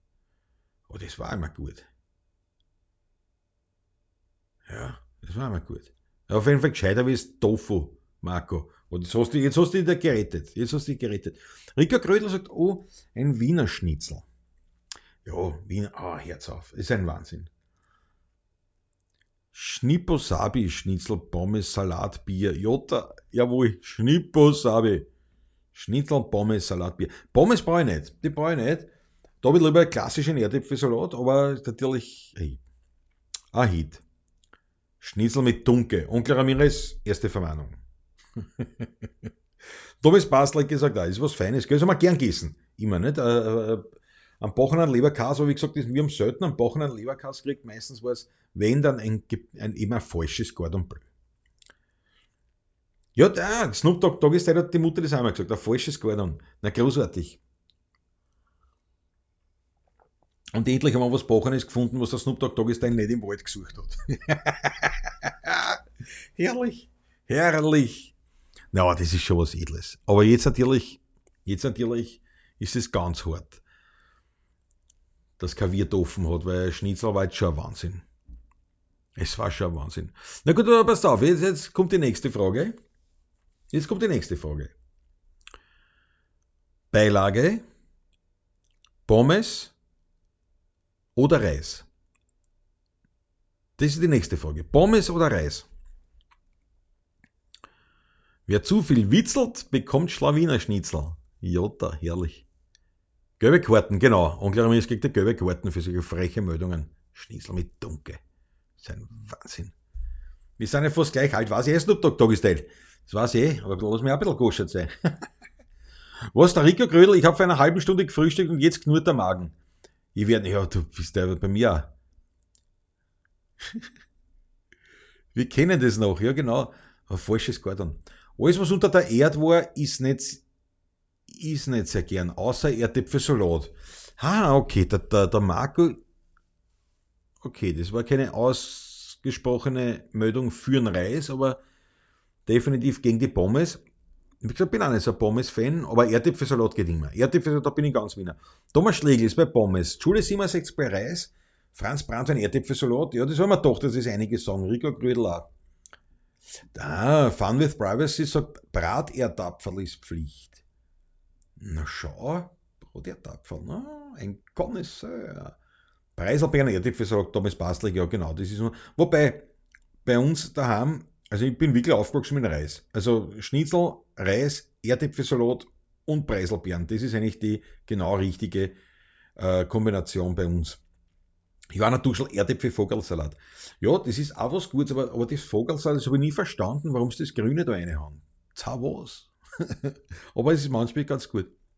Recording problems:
high frequencies cut off; noticeable; nothing above 8 kHz

